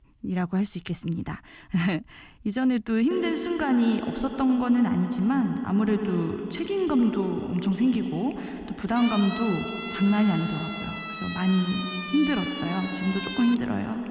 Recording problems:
echo of what is said; strong; from 3 s on; 100 ms later, 6 dB below the speech
high frequencies cut off; severe; nothing above 4 kHz
siren; noticeable; from 9 to 14 s; peak 5 dB below the speech

